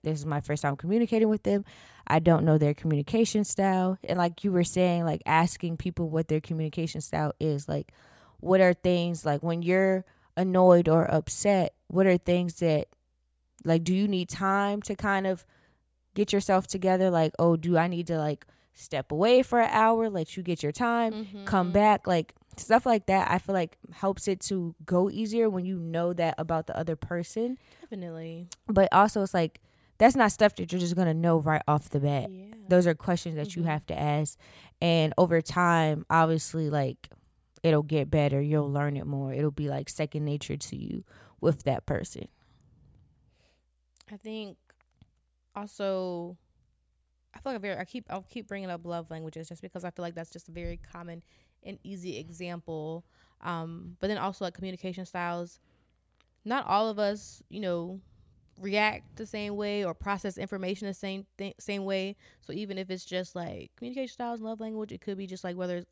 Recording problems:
high frequencies cut off; noticeable; nothing above 8 kHz

